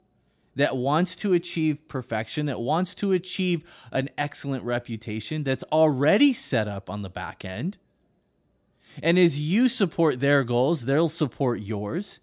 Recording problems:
high frequencies cut off; severe; nothing above 4 kHz

